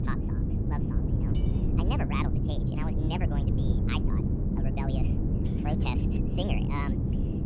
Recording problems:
high frequencies cut off; severe; nothing above 4 kHz
wrong speed and pitch; too fast and too high; 1.5 times normal speed
wind noise on the microphone; heavy; 2 dB below the speech
low rumble; loud; throughout; 4 dB below the speech
clattering dishes; faint; at 1.5 s; peak 15 dB below the speech

